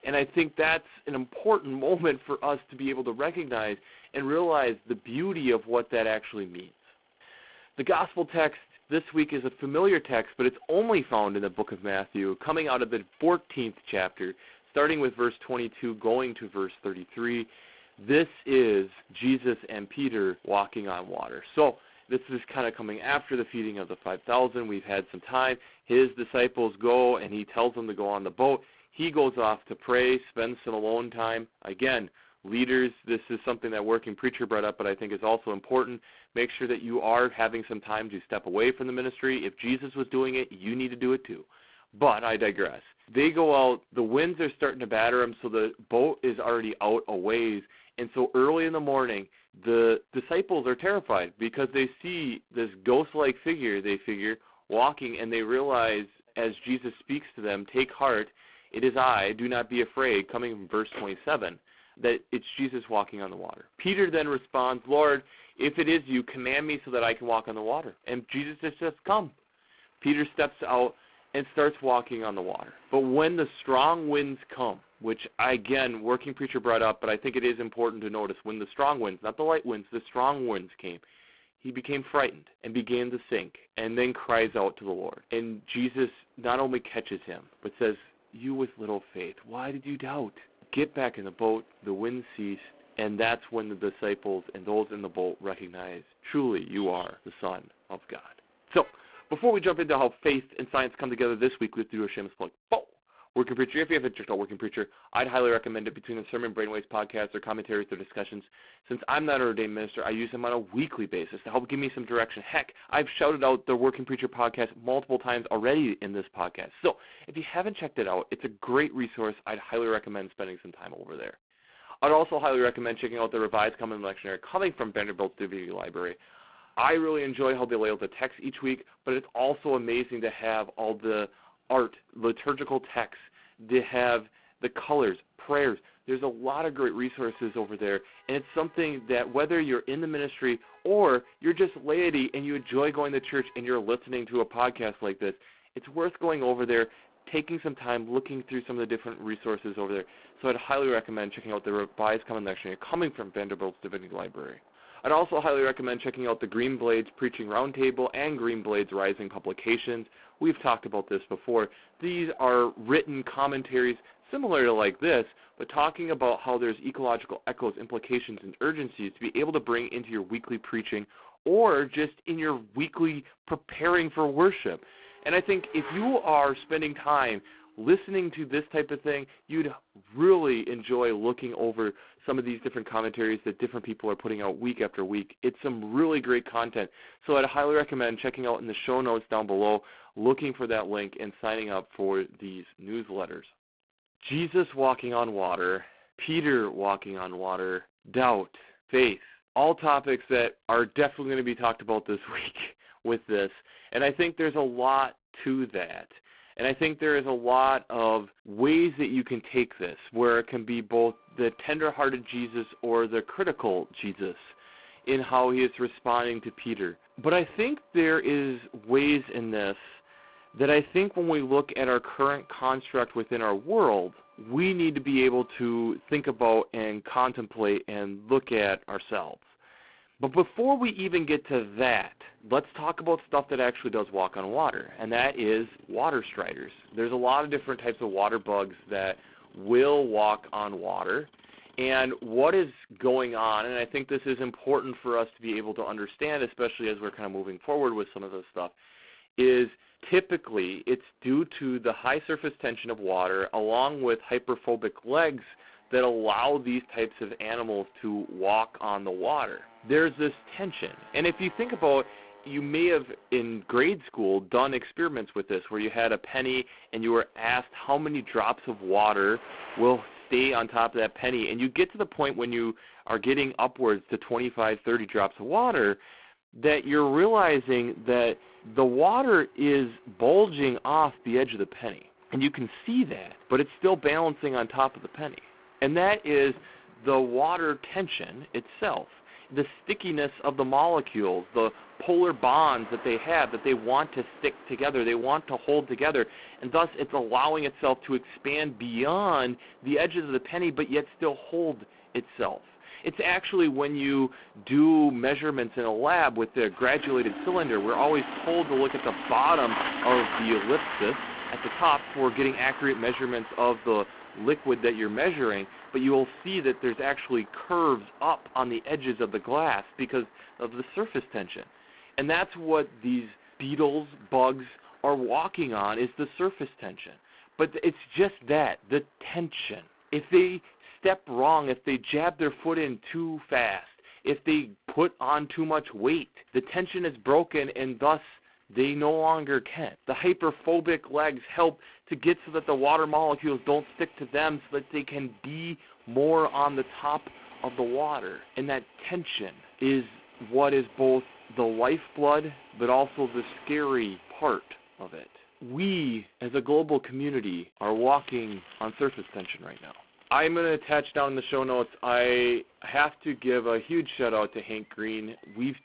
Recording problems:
phone-call audio; poor line; nothing above 4 kHz
traffic noise; noticeable; throughout; 15 dB below the speech

